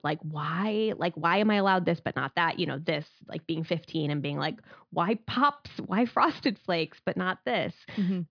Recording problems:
high frequencies cut off; noticeable; nothing above 5.5 kHz

